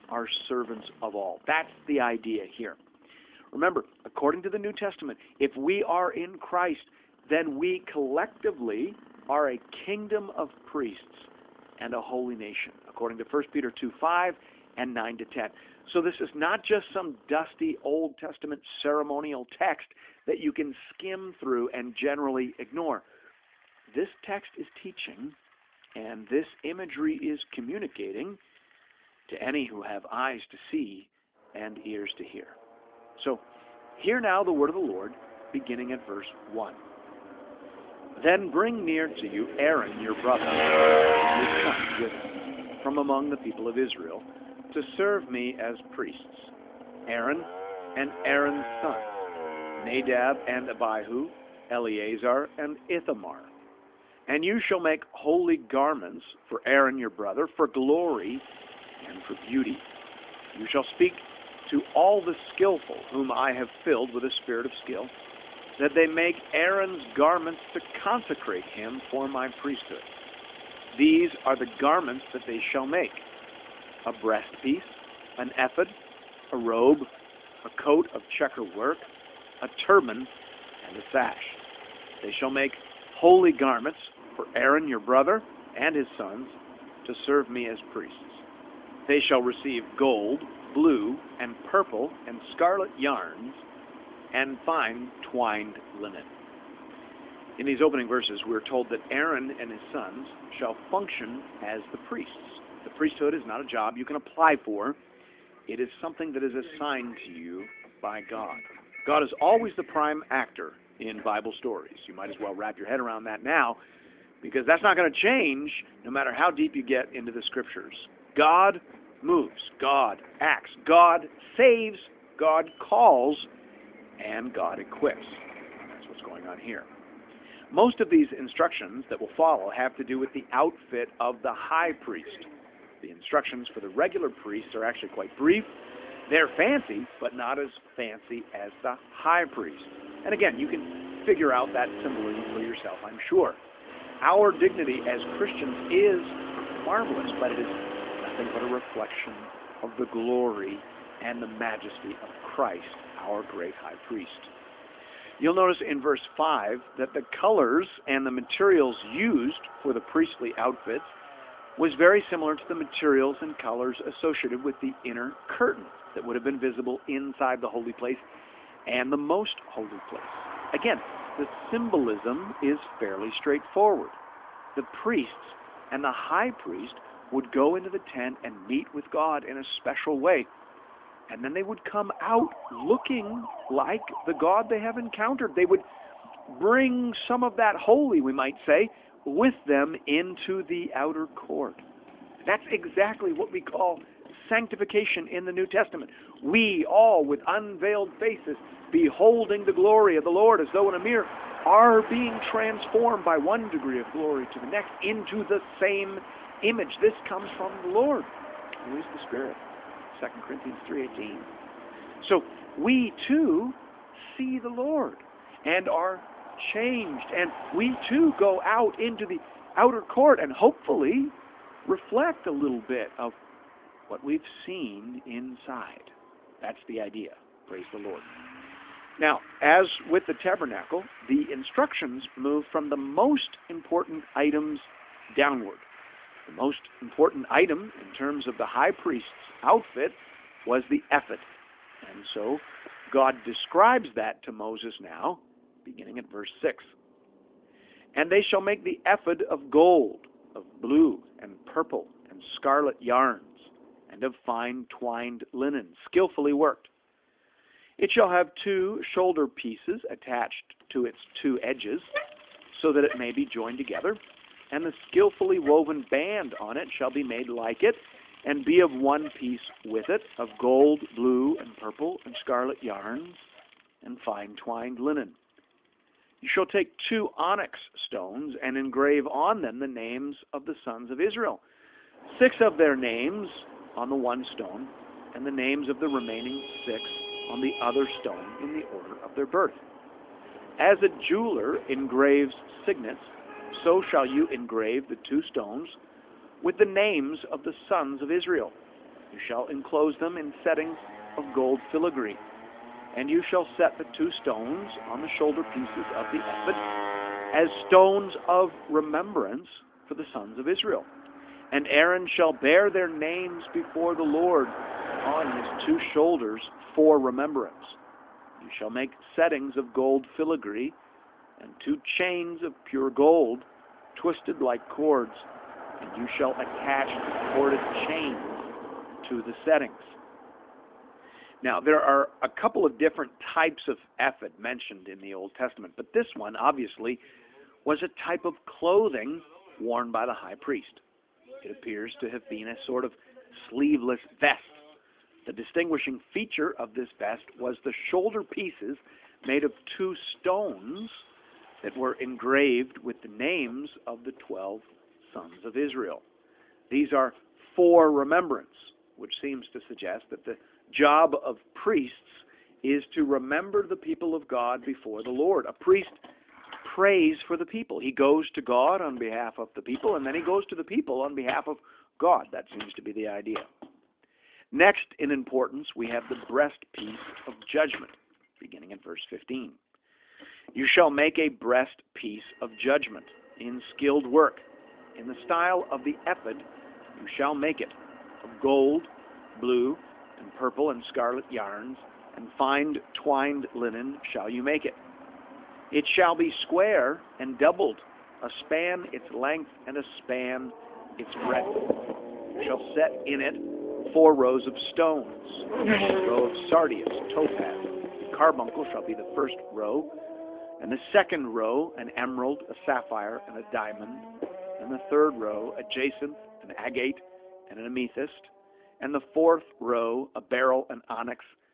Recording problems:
phone-call audio; nothing above 3.5 kHz
traffic noise; noticeable; throughout; 15 dB below the speech

